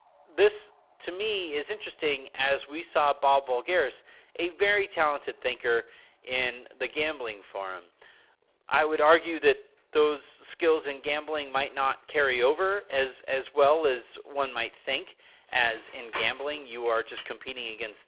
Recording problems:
phone-call audio; poor line
traffic noise; noticeable; throughout; 15 dB below the speech

